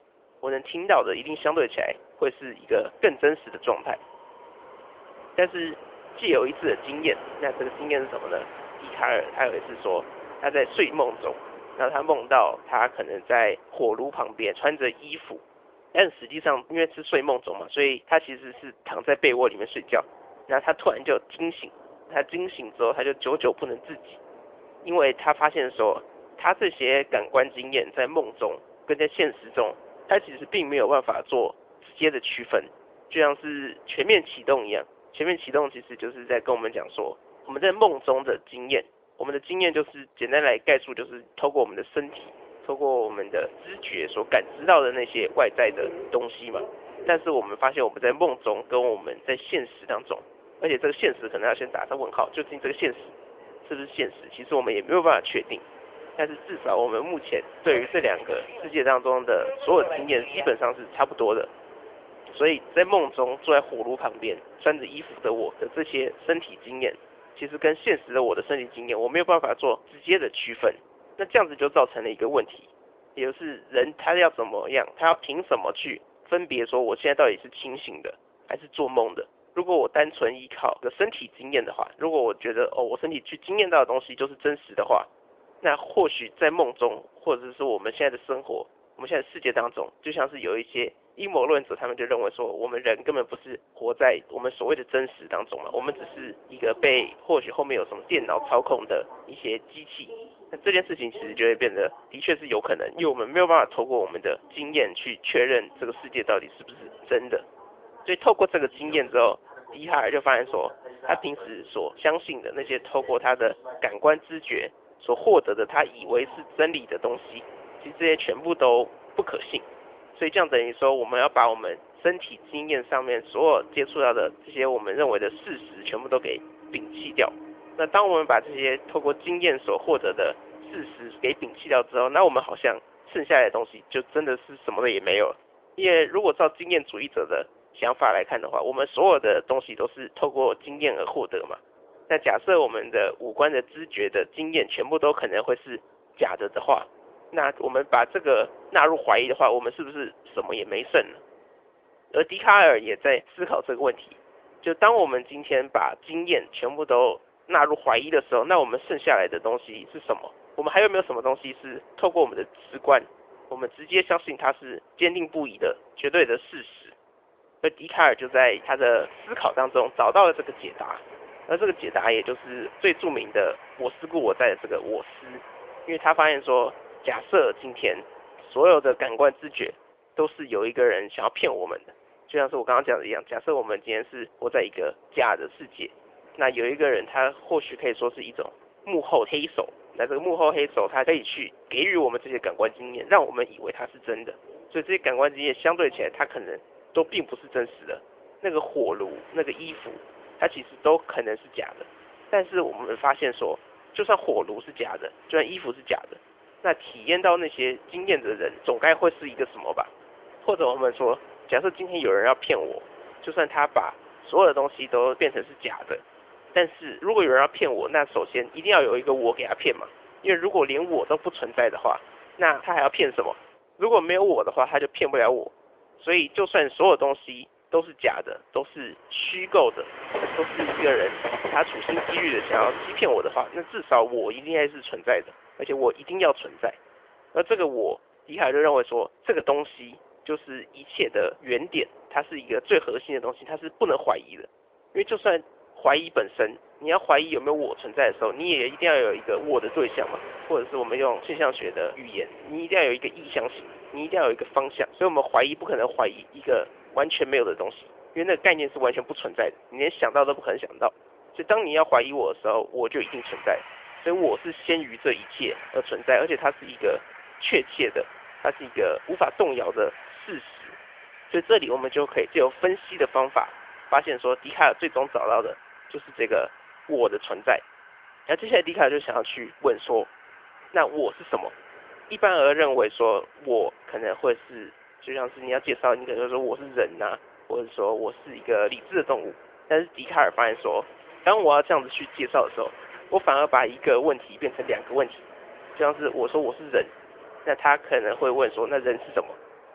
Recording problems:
phone-call audio; nothing above 3.5 kHz
train or aircraft noise; noticeable; throughout; 20 dB below the speech

